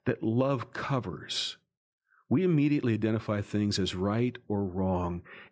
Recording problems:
high frequencies cut off; noticeable; nothing above 8 kHz

